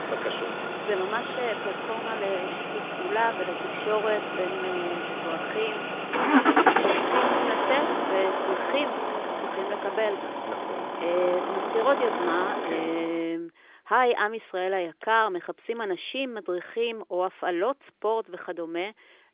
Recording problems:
phone-call audio; nothing above 3.5 kHz
traffic noise; very loud; until 13 s; 1 dB above the speech

